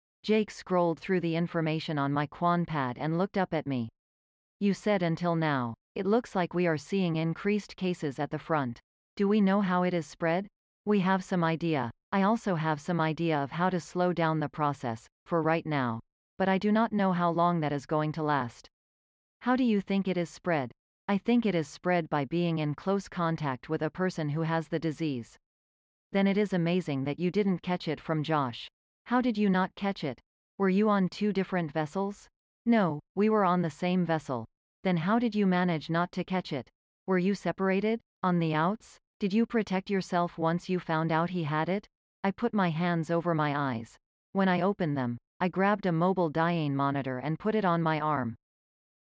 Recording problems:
high frequencies cut off; noticeable; nothing above 8 kHz
muffled; very slightly; fading above 3.5 kHz

